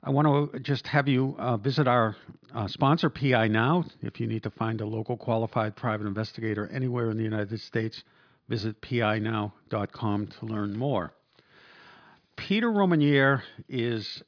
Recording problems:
high frequencies cut off; noticeable; nothing above 5.5 kHz

